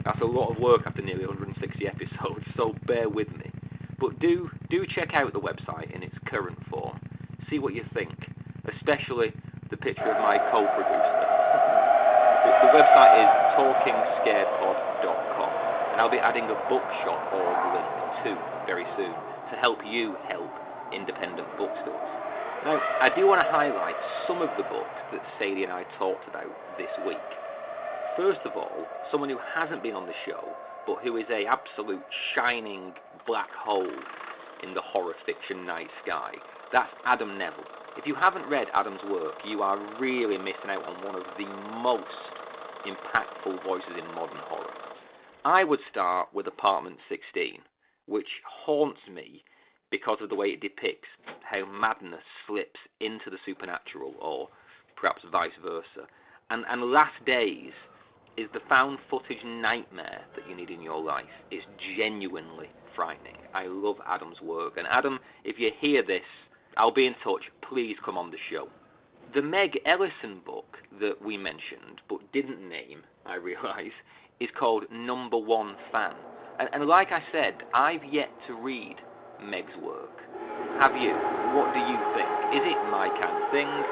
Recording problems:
phone-call audio; nothing above 3.5 kHz
traffic noise; very loud; throughout; 2 dB above the speech

